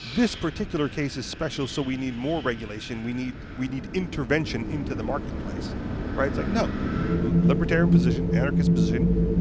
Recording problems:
high frequencies cut off; noticeable; nothing above 8 kHz
wind in the background; very loud; throughout; 3 dB above the speech

